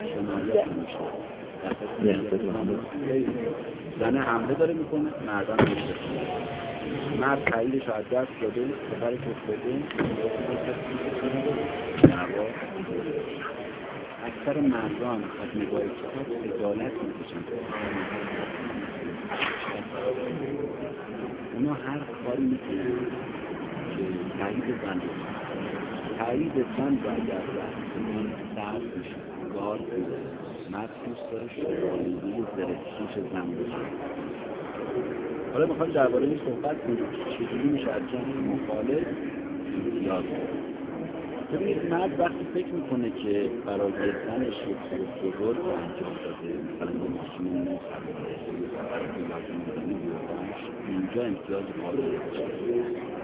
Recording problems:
phone-call audio; poor line
traffic noise; loud; throughout; 2 dB below the speech
murmuring crowd; loud; throughout; 3 dB below the speech

